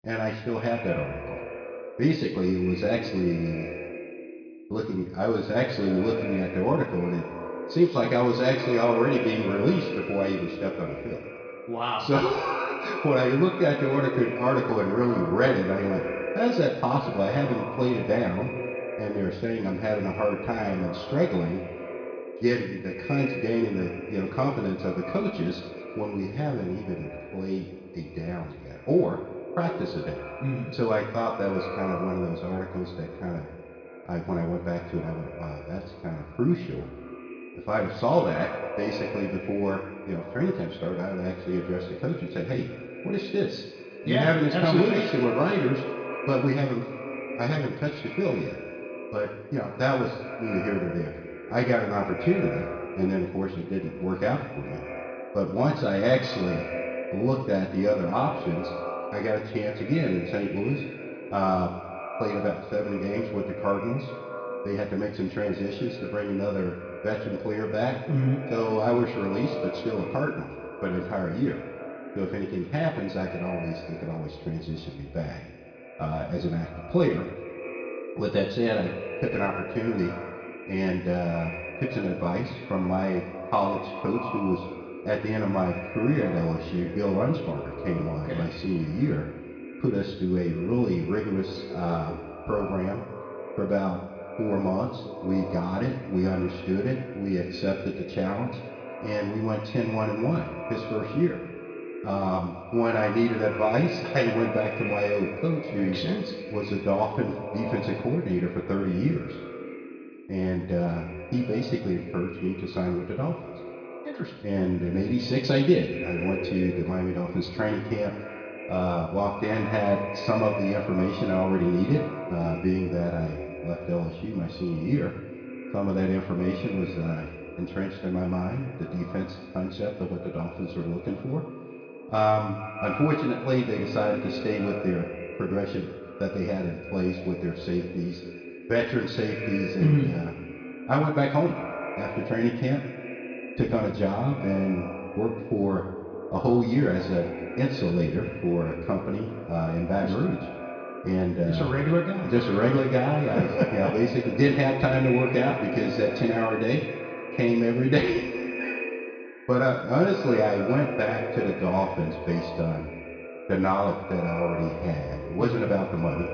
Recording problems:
echo of what is said; strong; throughout; 190 ms later, 9 dB below the speech
high frequencies cut off; noticeable; nothing above 5.5 kHz
room echo; slight; dies away in 0.8 s
off-mic speech; somewhat distant

